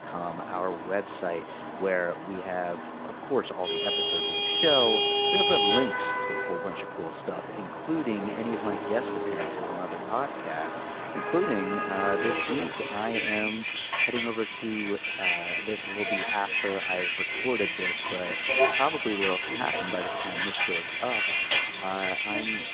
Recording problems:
phone-call audio; nothing above 3.5 kHz
traffic noise; very loud; throughout; 5 dB above the speech

